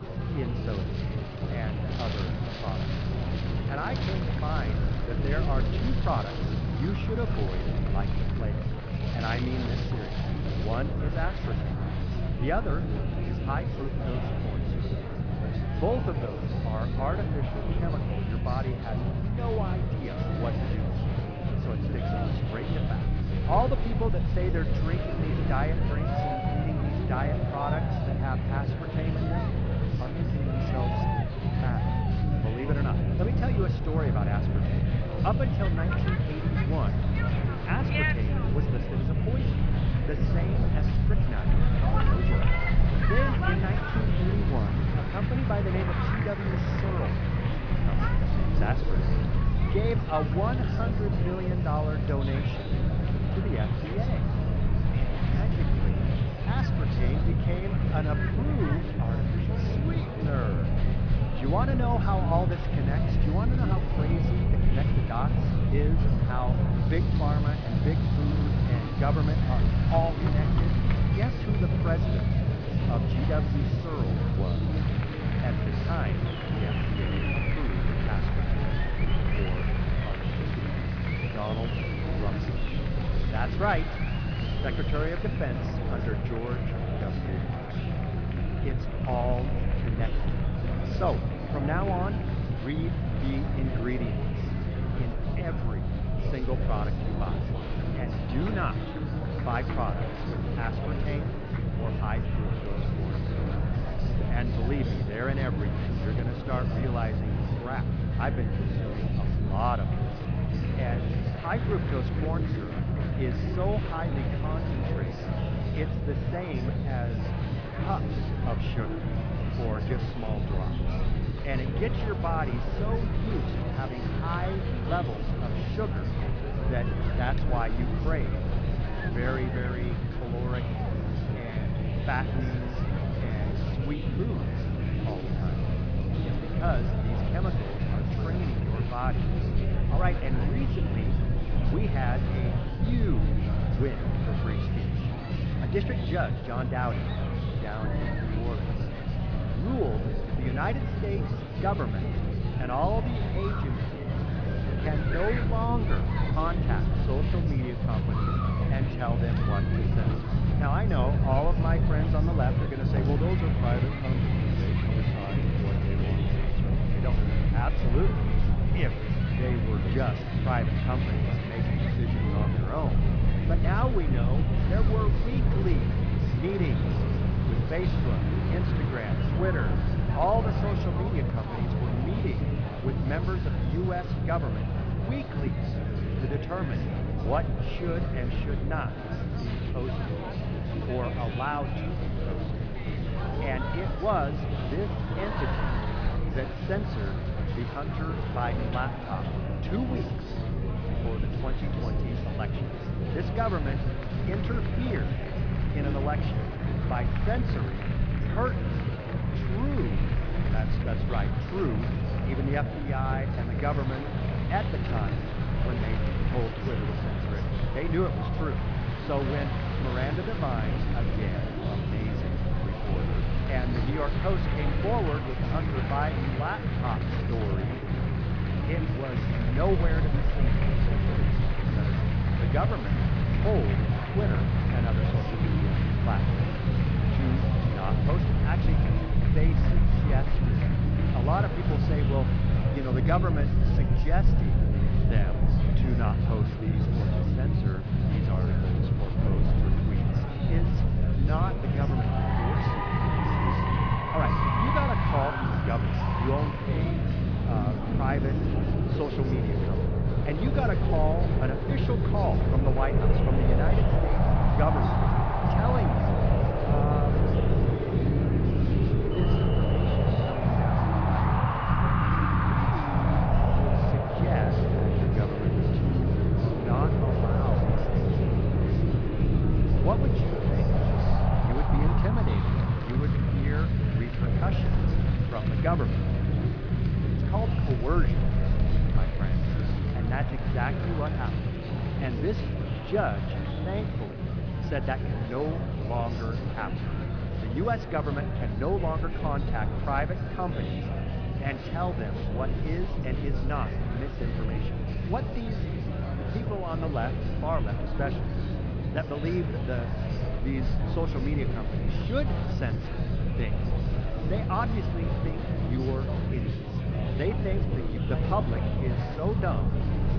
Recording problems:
high frequencies cut off; noticeable; nothing above 5.5 kHz
echo of what is said; faint; throughout; 90 ms later, 20 dB below the speech
wind in the background; loud; throughout; 6 dB below the speech
murmuring crowd; loud; throughout; 2 dB below the speech
low rumble; loud; throughout; 6 dB below the speech

